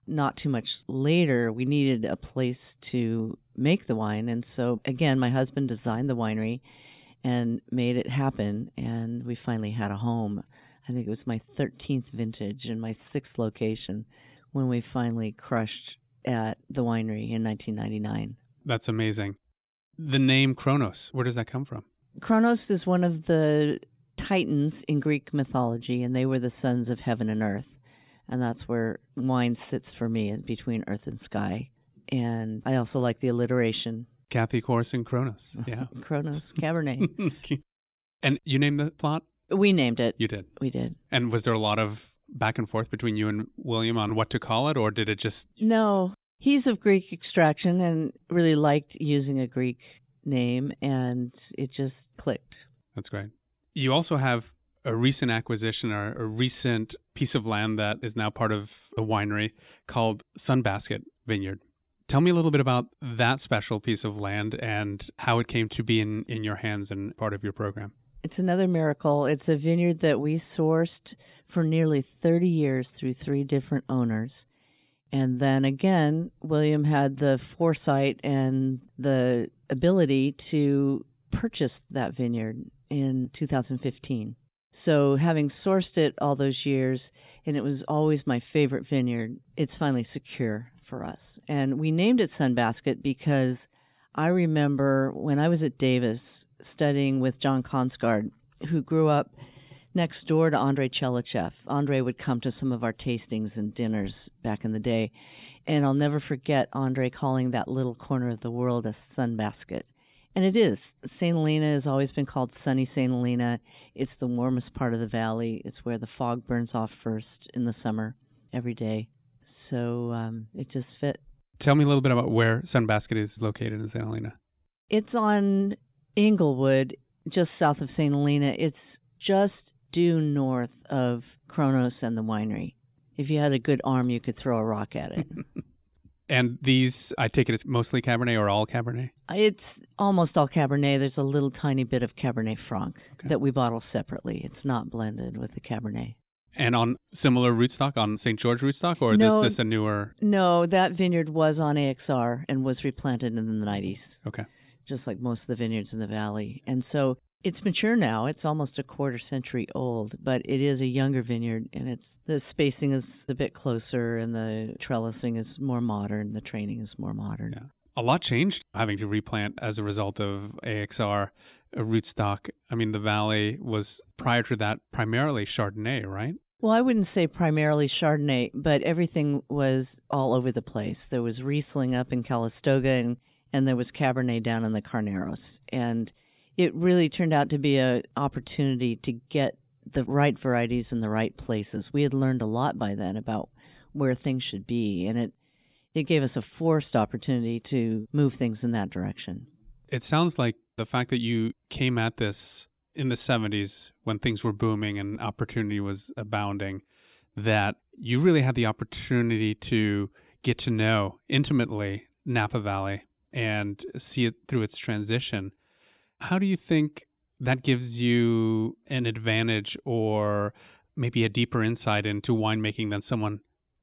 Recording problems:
high frequencies cut off; severe; nothing above 4 kHz

